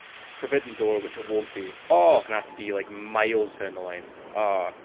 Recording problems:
phone-call audio; poor line; nothing above 3.5 kHz
wind in the background; noticeable; throughout; 20 dB below the speech

